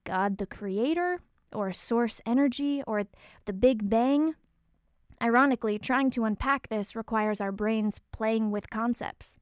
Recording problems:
high frequencies cut off; severe; nothing above 4 kHz

